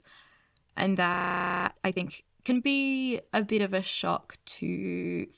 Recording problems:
high frequencies cut off; severe; nothing above 4 kHz
audio freezing; at 1 s for 0.5 s

